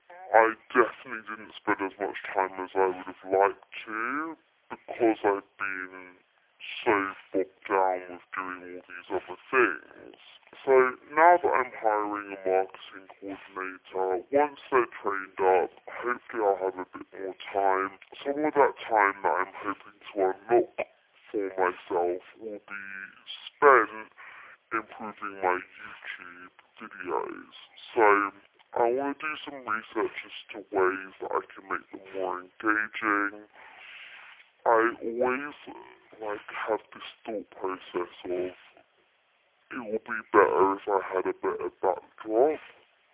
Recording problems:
phone-call audio; poor line; nothing above 3.5 kHz
wrong speed and pitch; too slow and too low; 0.6 times normal speed
hiss; faint; throughout; 25 dB below the speech

